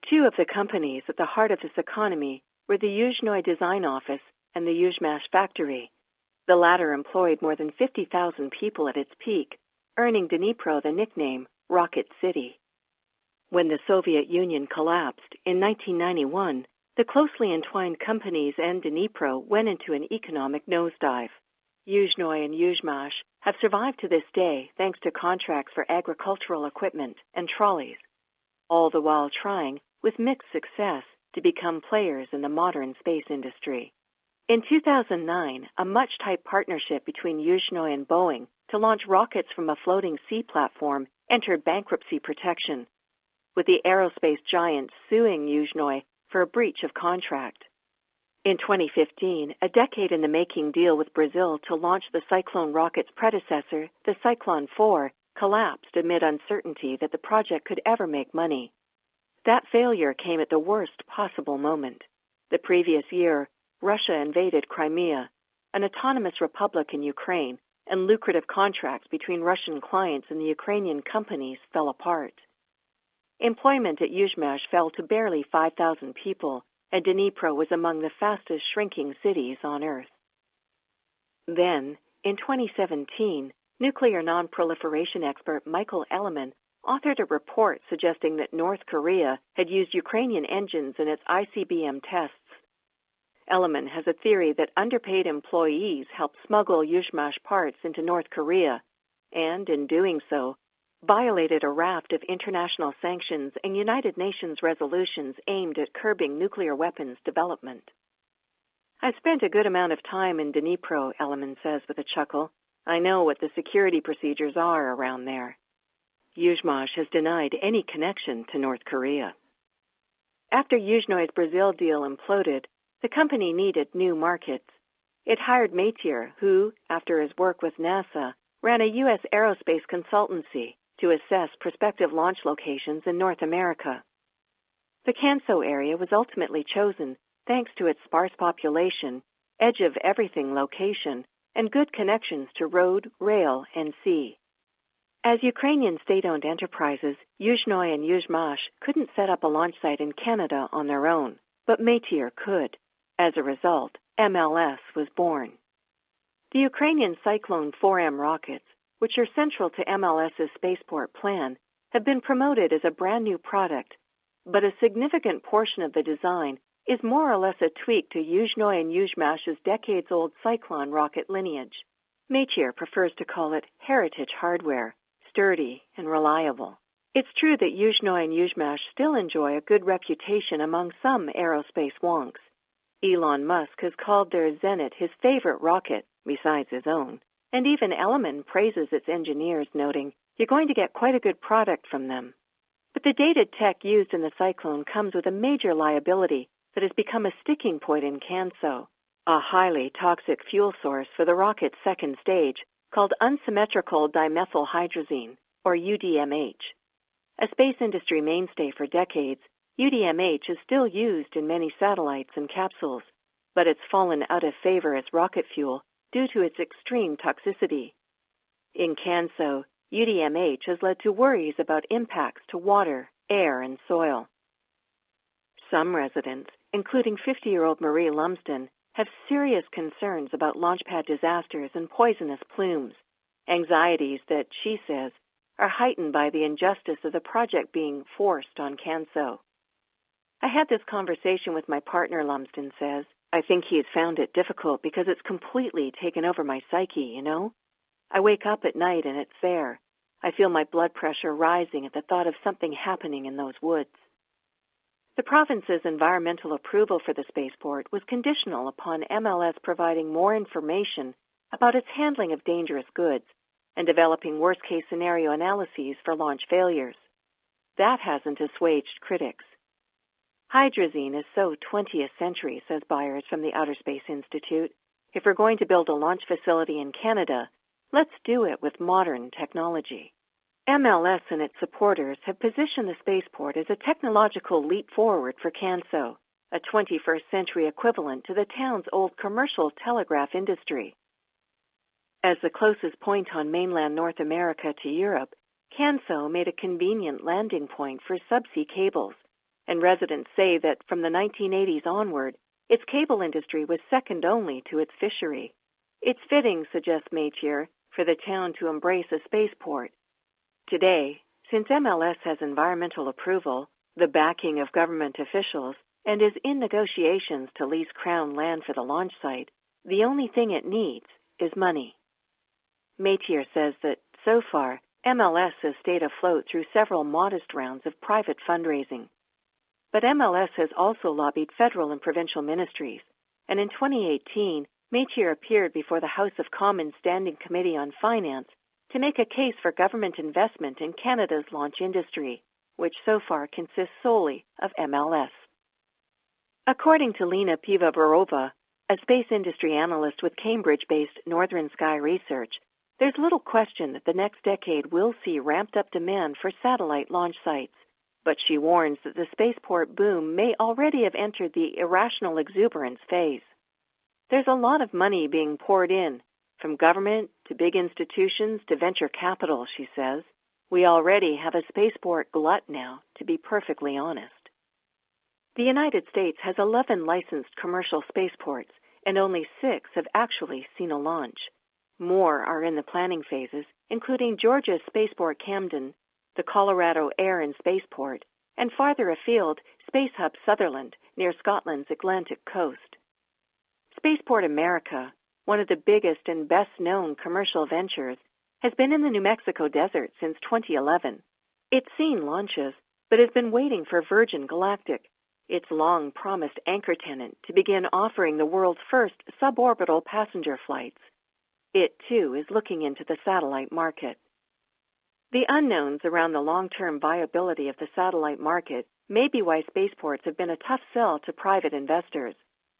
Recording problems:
phone-call audio; nothing above 3.5 kHz

